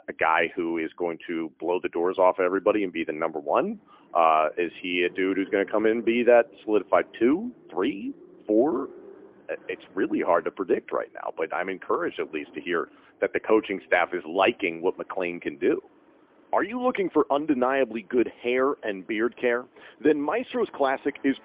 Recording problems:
phone-call audio; poor line; nothing above 3 kHz
traffic noise; faint; throughout; 25 dB below the speech

